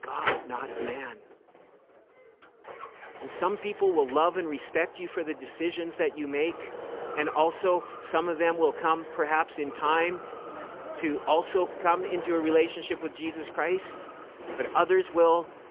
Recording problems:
phone-call audio; poor line; nothing above 3 kHz
traffic noise; noticeable; throughout; 10 dB below the speech

